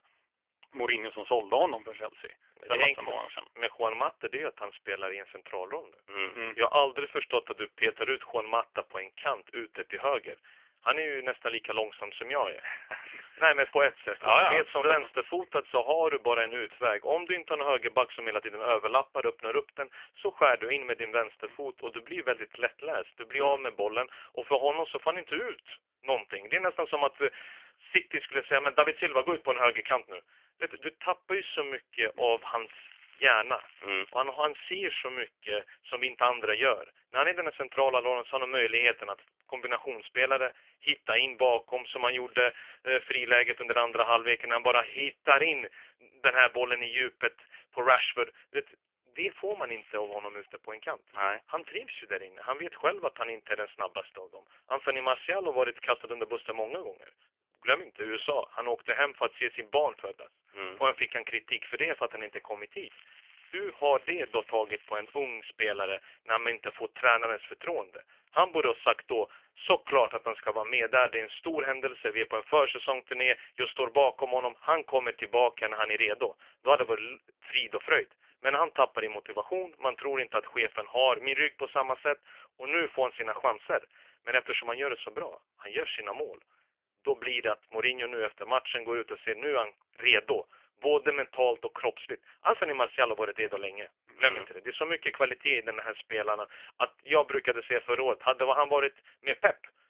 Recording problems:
phone-call audio; poor line; nothing above 3 kHz
muffled; very slightly; fading above 4 kHz
crackling; faint; 4 times, first at 32 s; 25 dB below the speech

